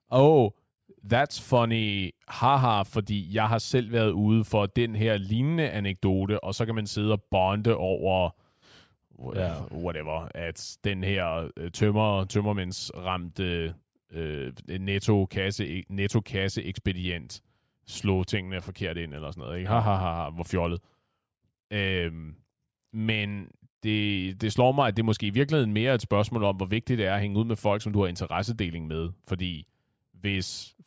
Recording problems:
high frequencies cut off; noticeable; nothing above 8 kHz

